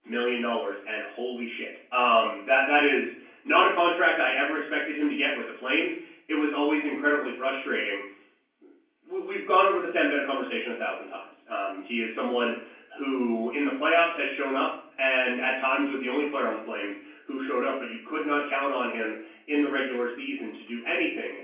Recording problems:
off-mic speech; far
room echo; noticeable; dies away in 0.6 s
phone-call audio; nothing above 3 kHz

